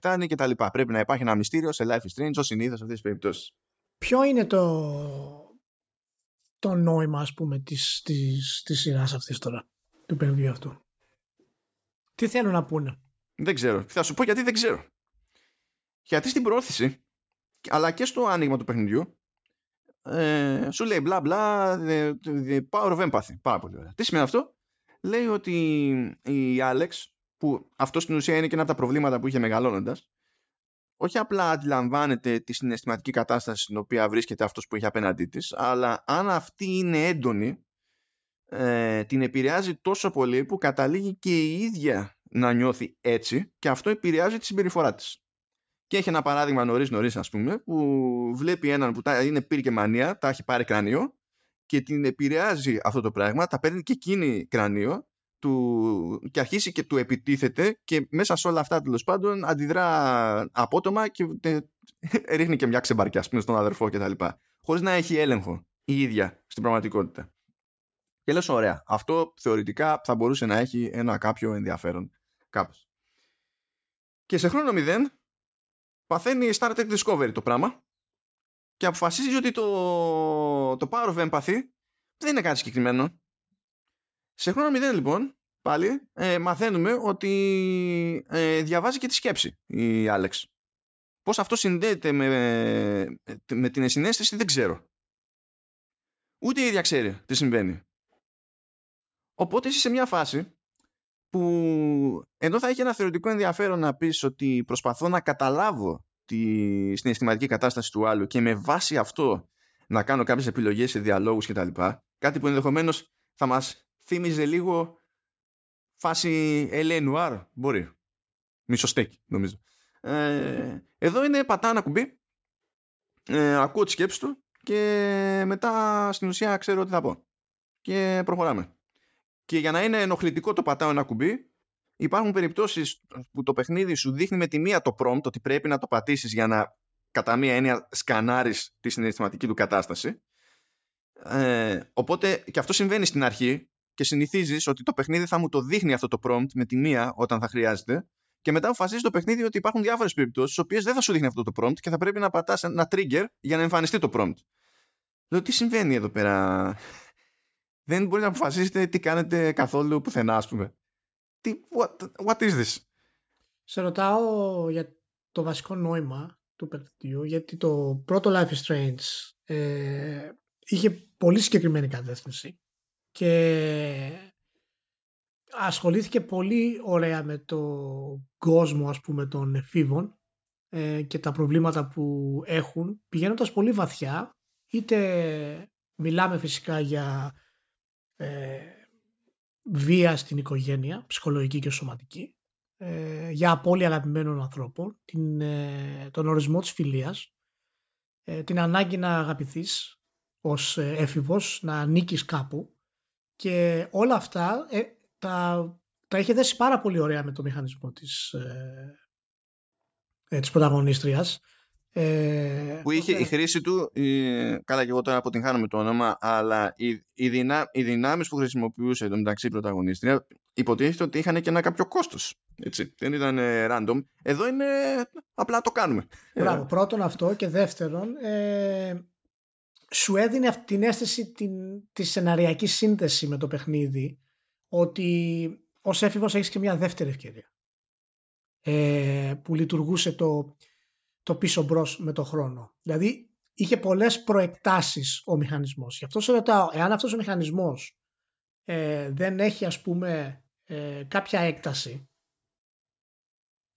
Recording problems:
high frequencies cut off; noticeable; nothing above 8 kHz

